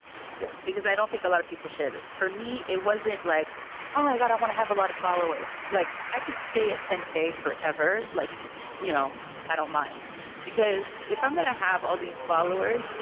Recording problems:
phone-call audio; poor line; nothing above 3 kHz
crowd noise; noticeable; throughout; 10 dB below the speech

